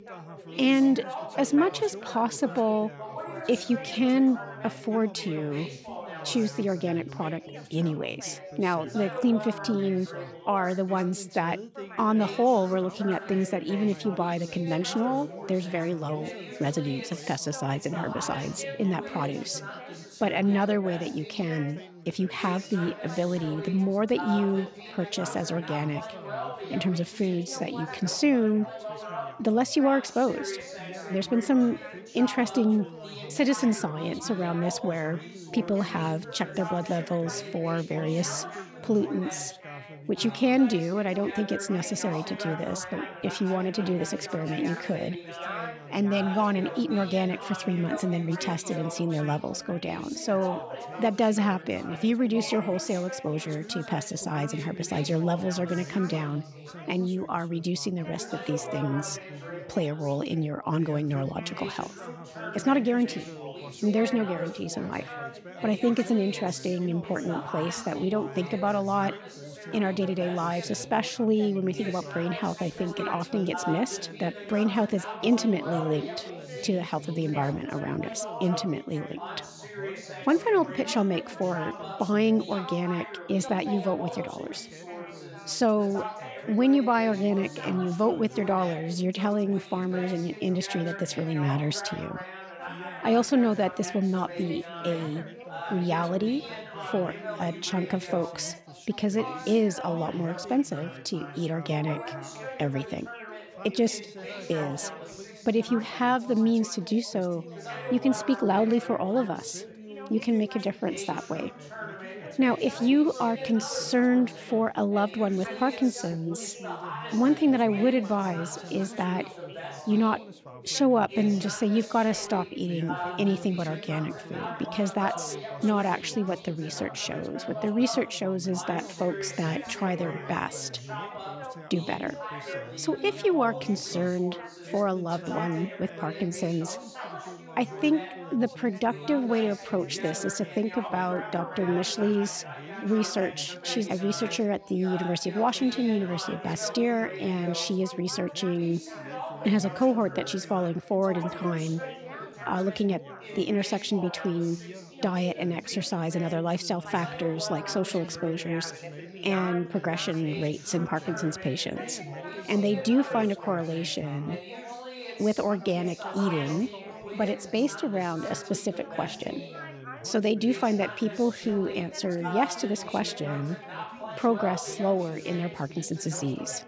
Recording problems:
high frequencies cut off; noticeable; nothing above 8 kHz
background chatter; noticeable; throughout; 4 voices, 10 dB below the speech

